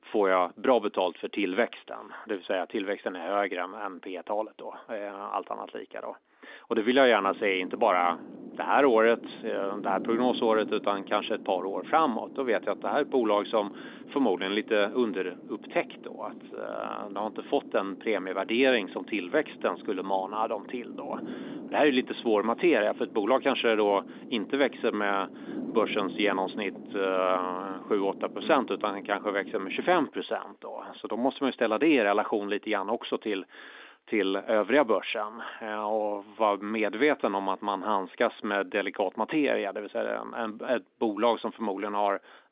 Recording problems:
phone-call audio
wind noise on the microphone; occasional gusts; from 7 to 30 s; 20 dB below the speech

